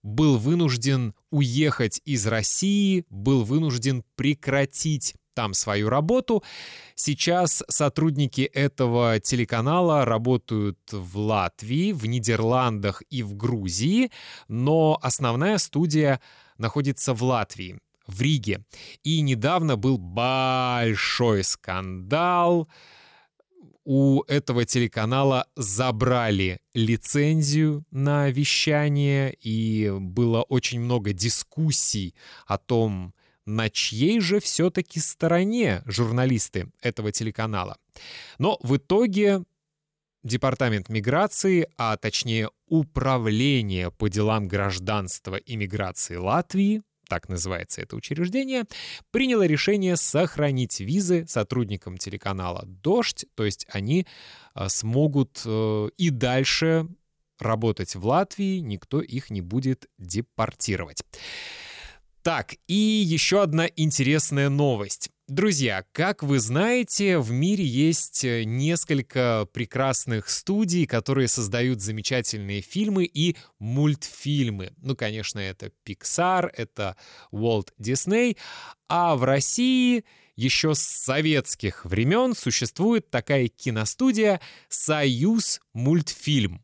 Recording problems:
high frequencies cut off; noticeable; nothing above 8 kHz

